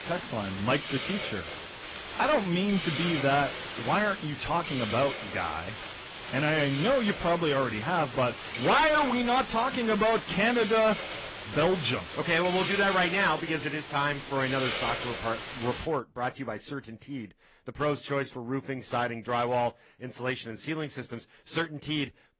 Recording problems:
distortion; heavy; 6% of the sound clipped
high frequencies cut off; severe; nothing above 4 kHz
garbled, watery; slightly
hiss; loud; until 16 s; 8 dB below the speech

